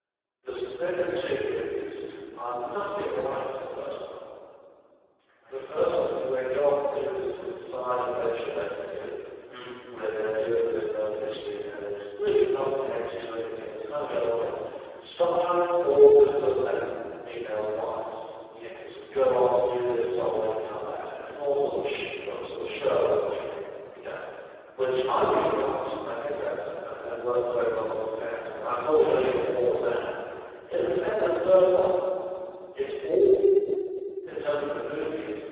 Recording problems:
phone-call audio; poor line; nothing above 3.5 kHz
room echo; strong; dies away in 2.2 s
off-mic speech; far

